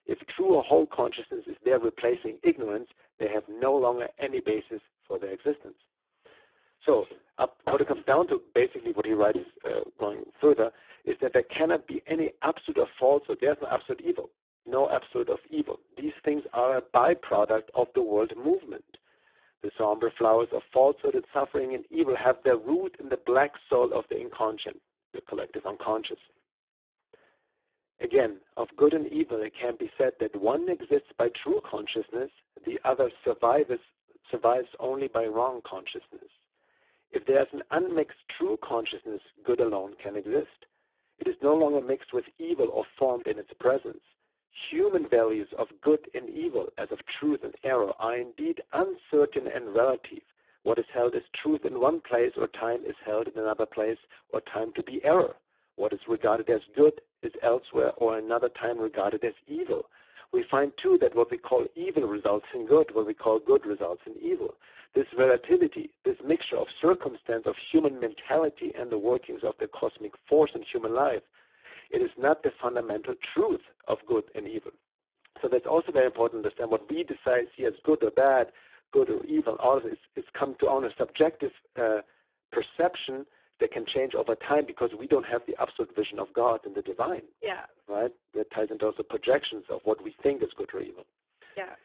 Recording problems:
phone-call audio; poor line
thin; very; fading below 300 Hz

